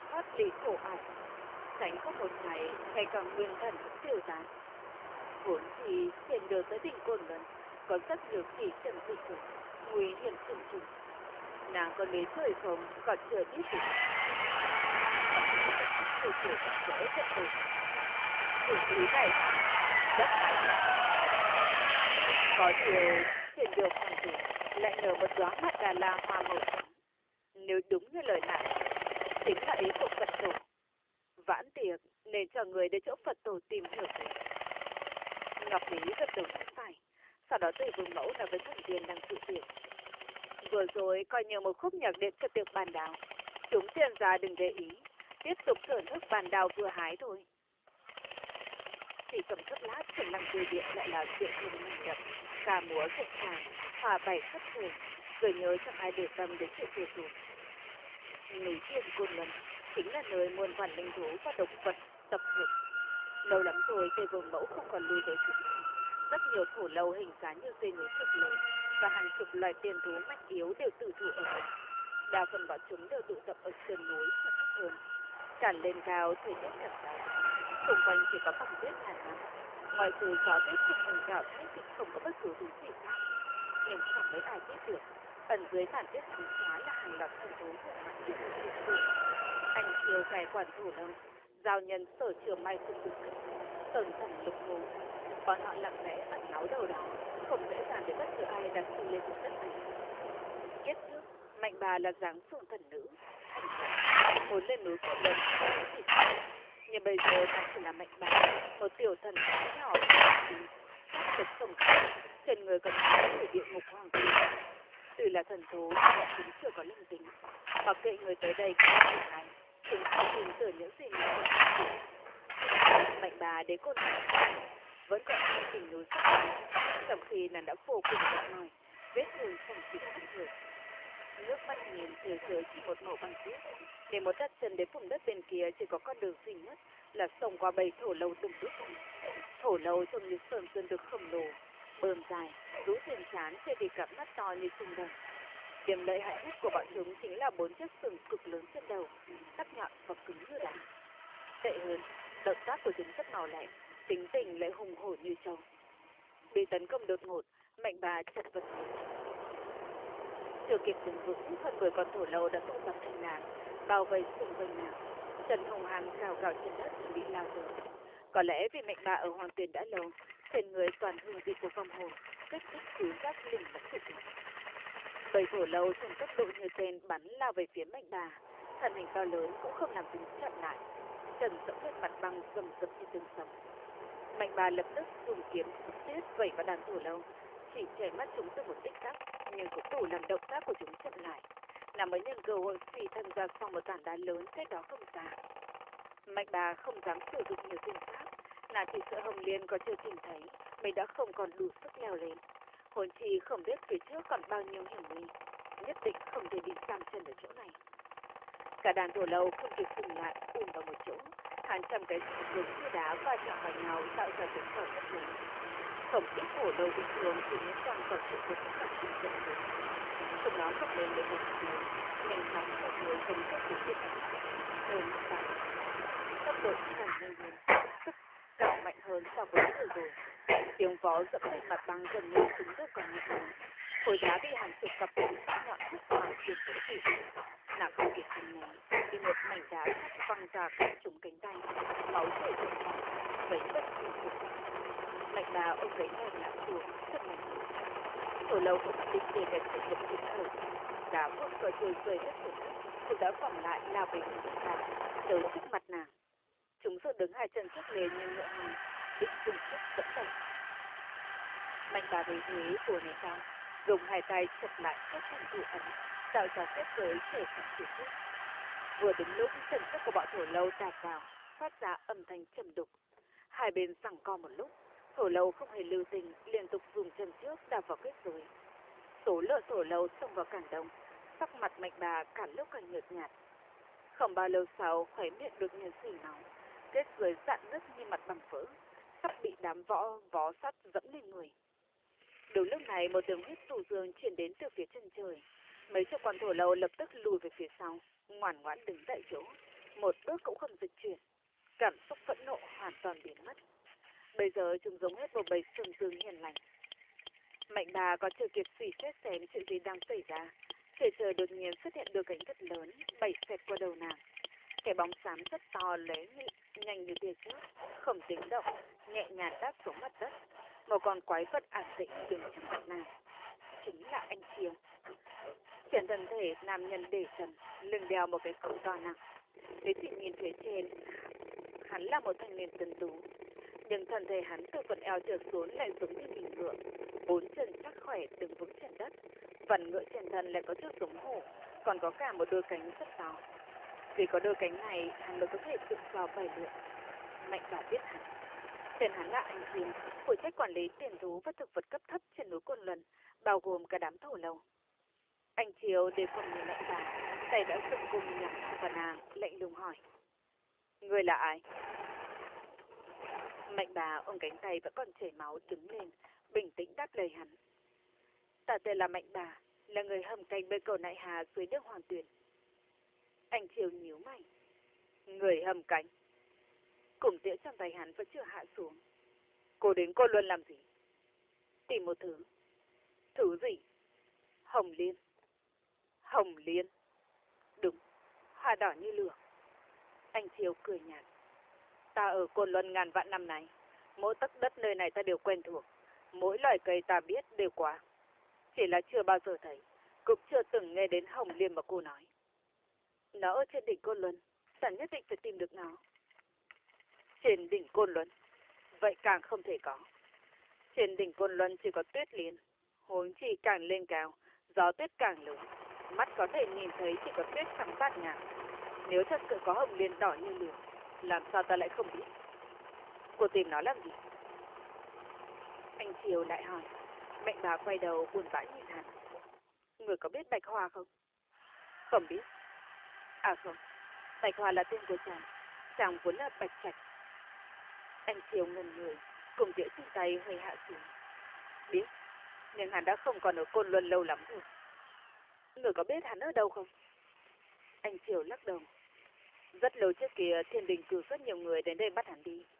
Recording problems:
phone-call audio; nothing above 3 kHz
machinery noise; very loud; throughout; 2 dB above the speech

